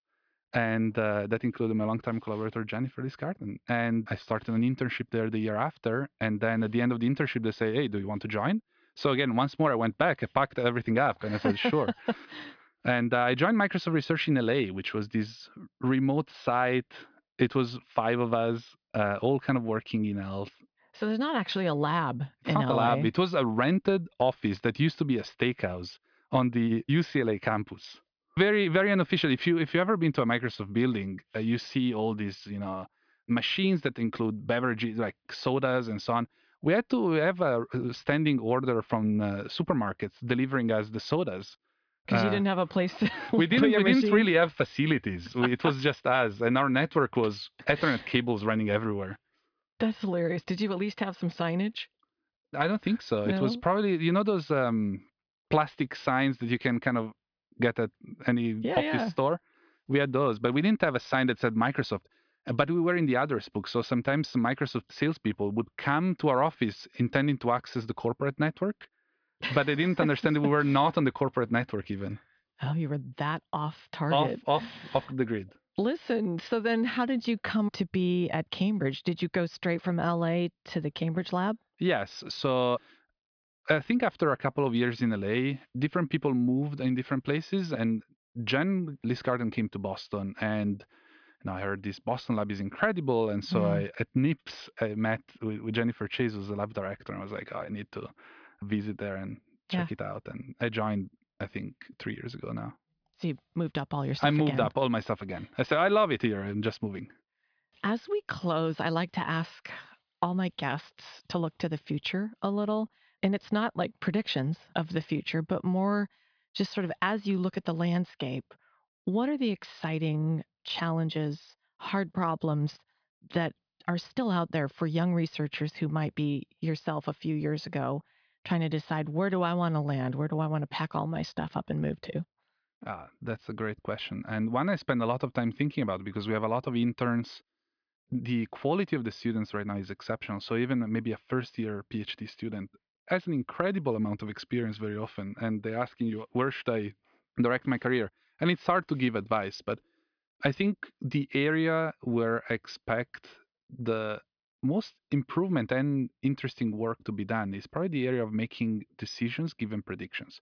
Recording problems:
high frequencies cut off; noticeable; nothing above 5.5 kHz

